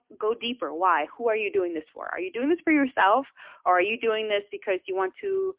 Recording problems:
phone-call audio; poor line; nothing above 3 kHz

